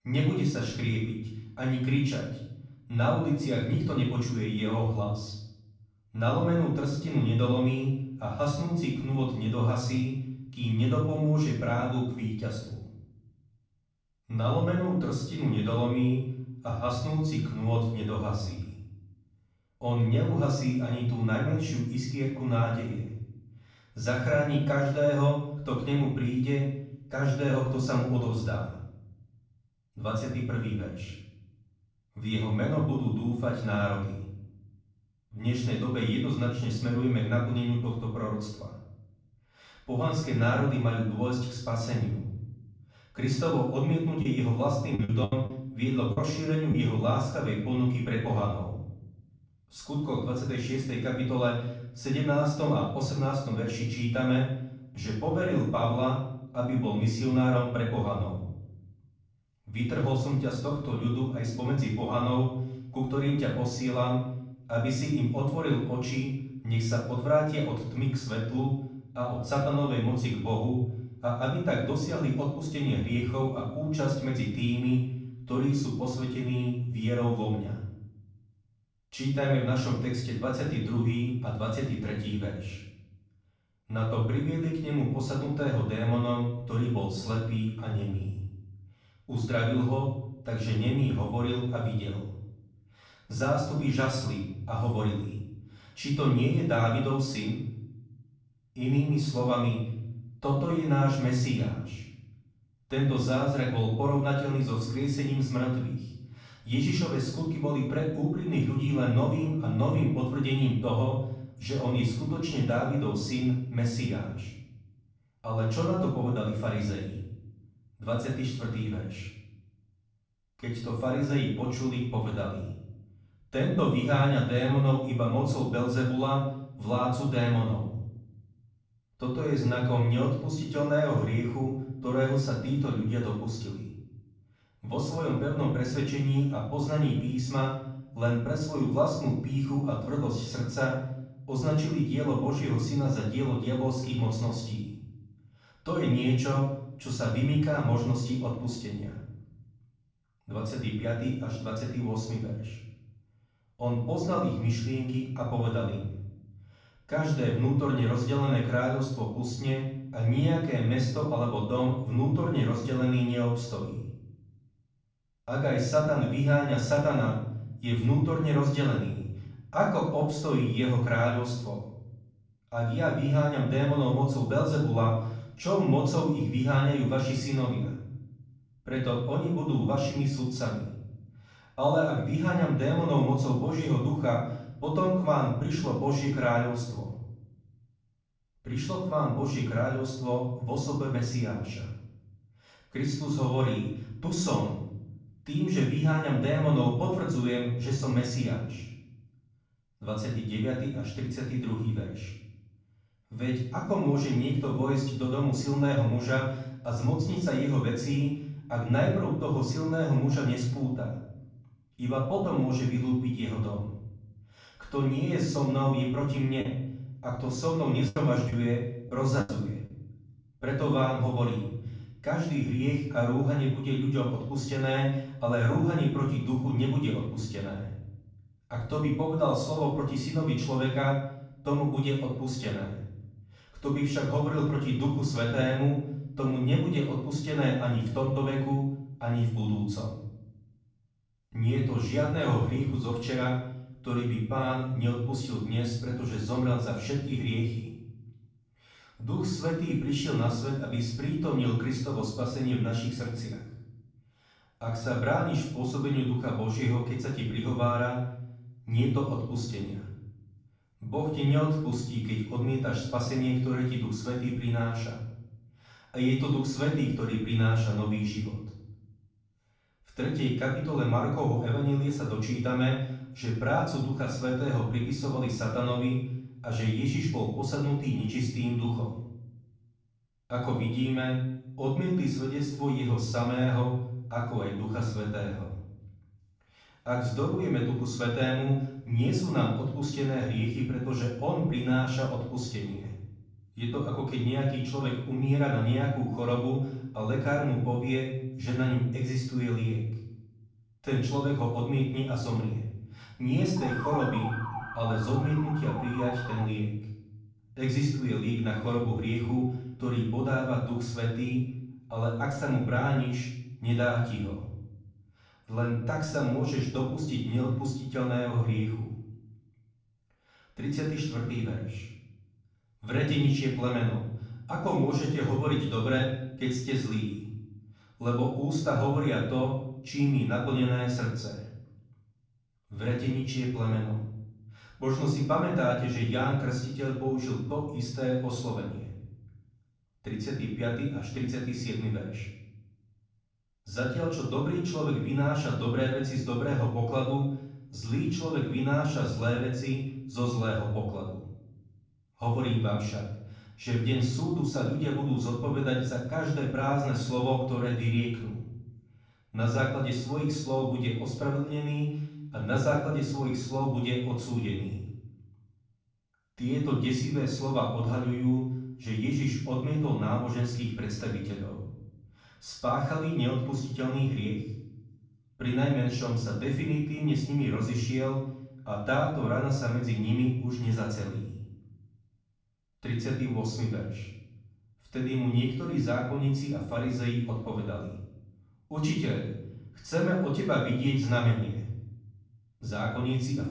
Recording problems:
off-mic speech; far
room echo; noticeable; dies away in 0.9 s
high frequencies cut off; noticeable; nothing above 8 kHz
choppy; very; from 44 to 47 s and from 3:37 to 3:39; 9% of the speech affected
siren; noticeable; from 5:04 to 5:07; peak 5 dB below the speech

